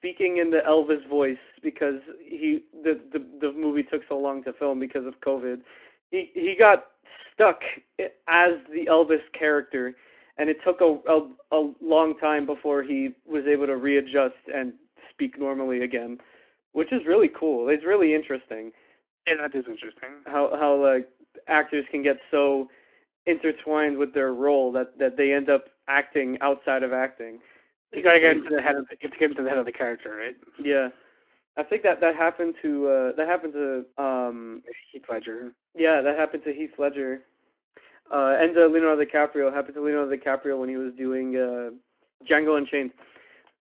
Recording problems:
phone-call audio

